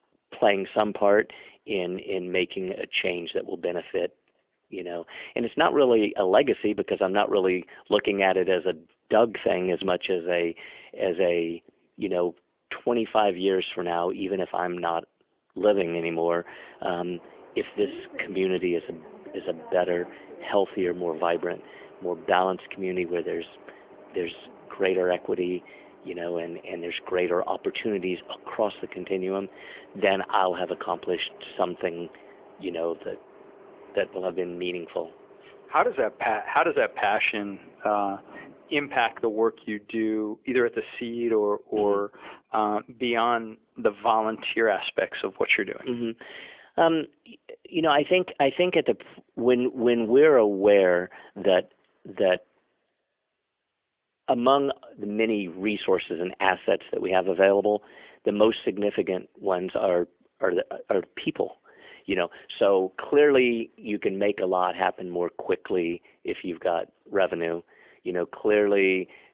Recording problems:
phone-call audio; nothing above 3.5 kHz
traffic noise; faint; throughout; 25 dB below the speech

